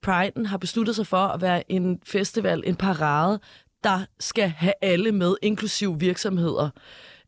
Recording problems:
high frequencies cut off; noticeable; nothing above 8 kHz

